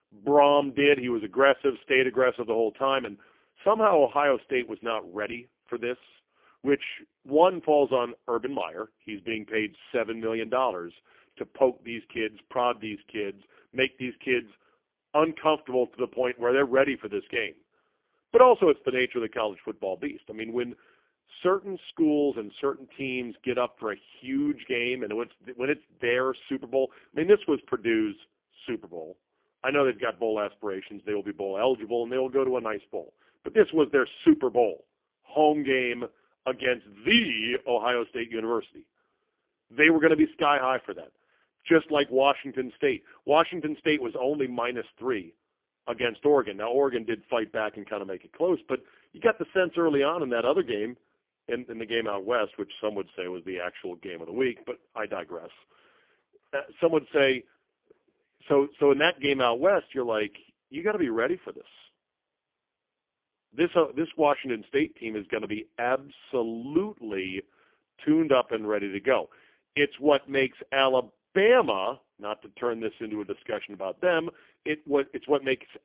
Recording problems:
phone-call audio; poor line; nothing above 3.5 kHz

